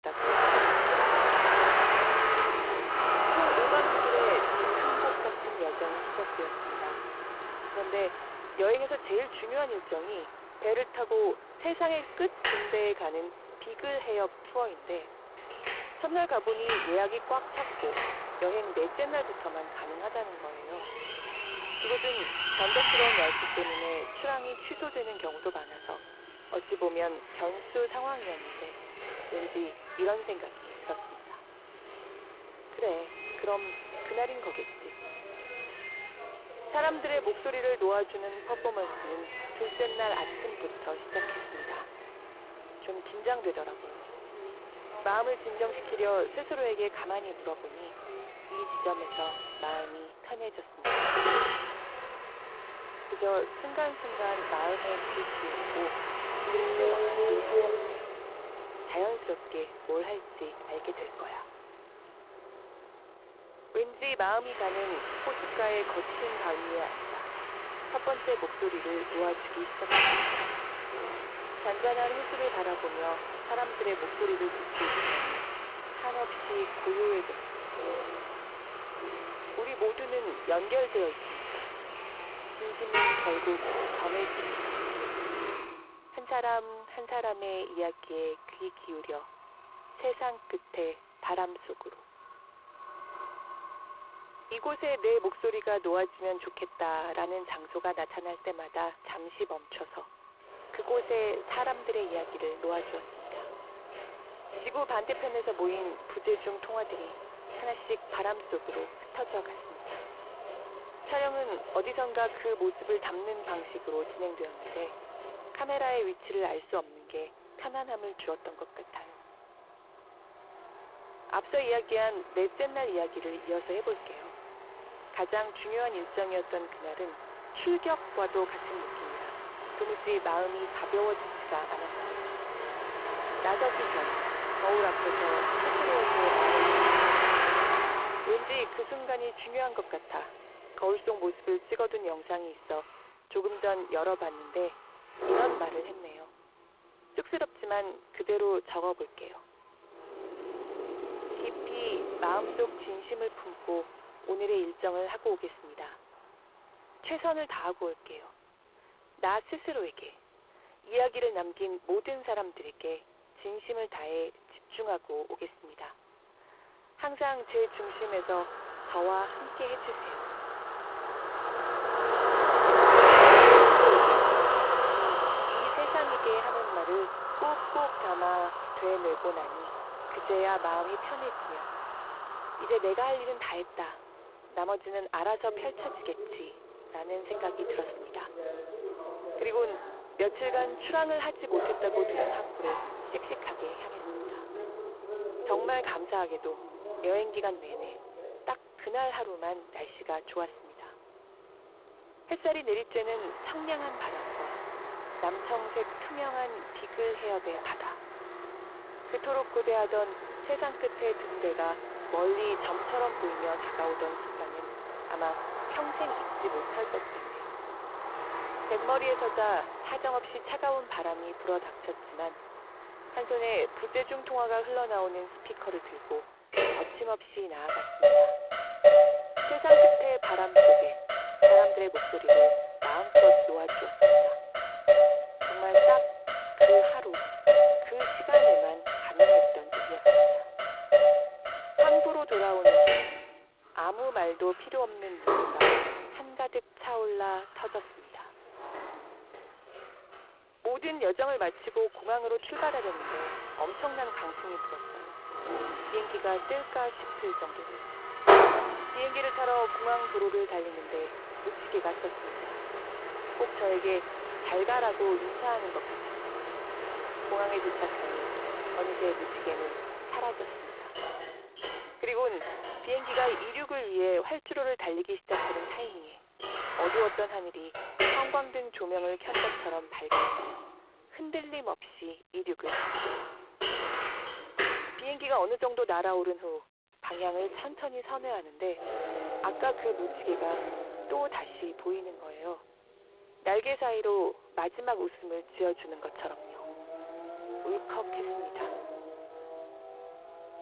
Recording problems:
phone-call audio; poor line
traffic noise; very loud; throughout; 6 dB above the speech

